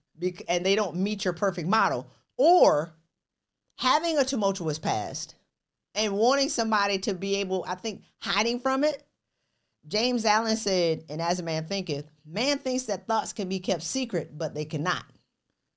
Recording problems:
high frequencies cut off; noticeable; nothing above 8 kHz

